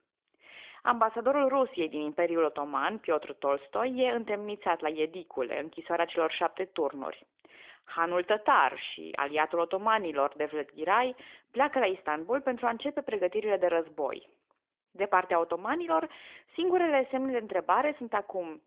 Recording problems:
phone-call audio; nothing above 3.5 kHz

